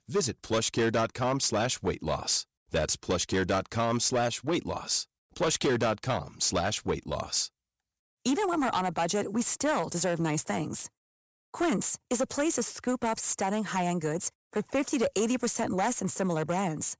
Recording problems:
high frequencies cut off; noticeable; nothing above 8 kHz
distortion; slight; 9% of the sound clipped

